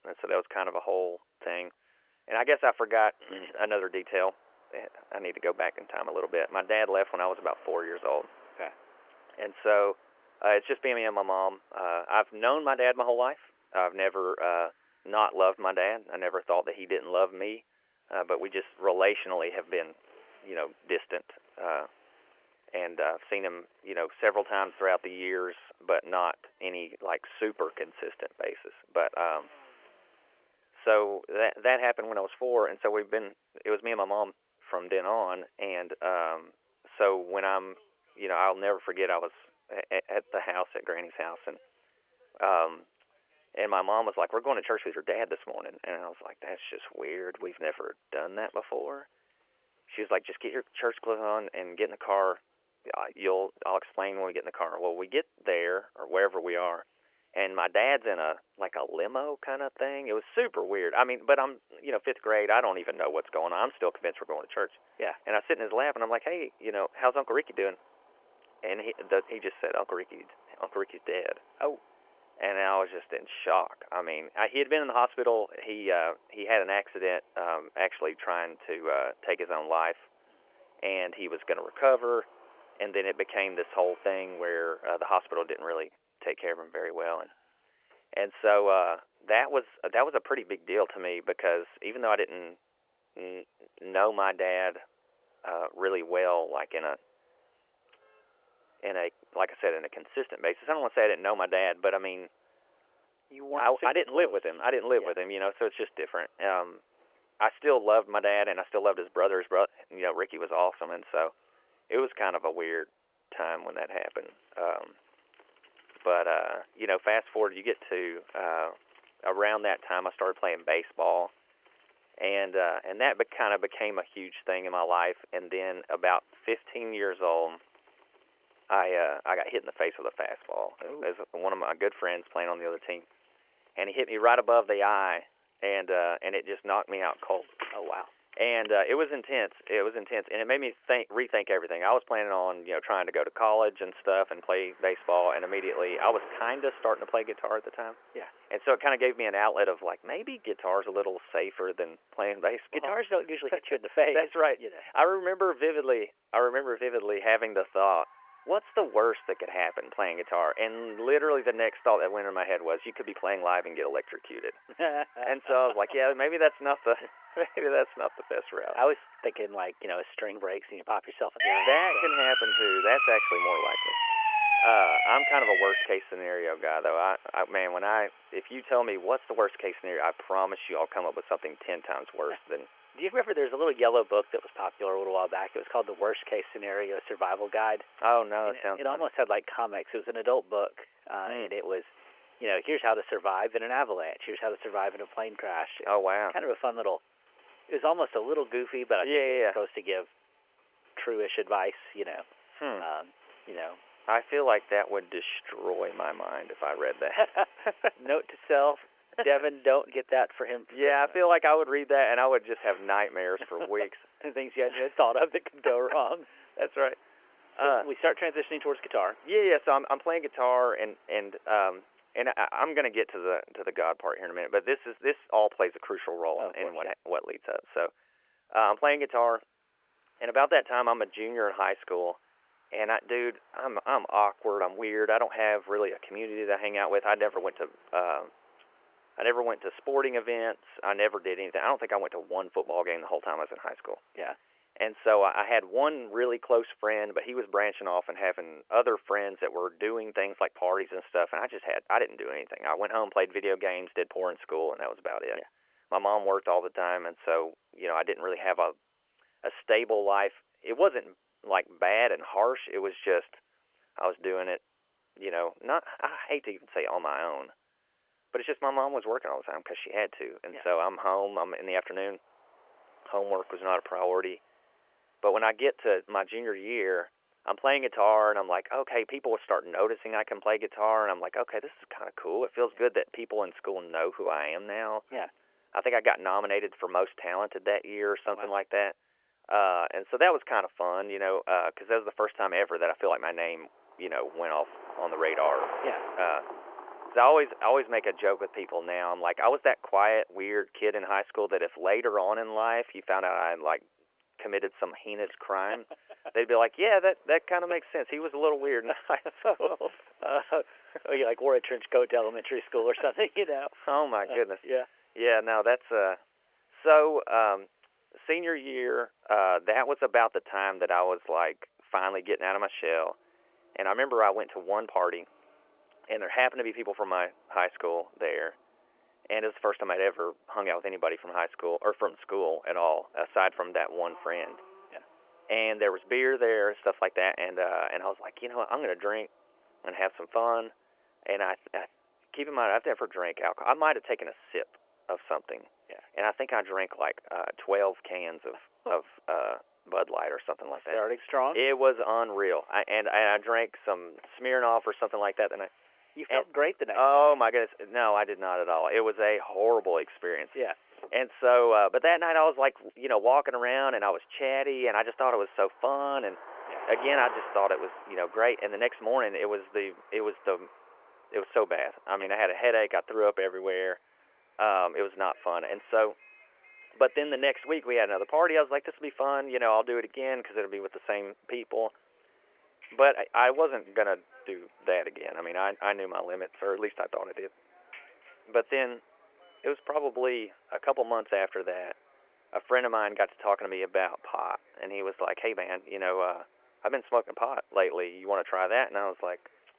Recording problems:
phone-call audio
traffic noise; faint; throughout; 25 dB below the speech
siren; loud; from 2:51 to 2:56; peak 7 dB above the speech

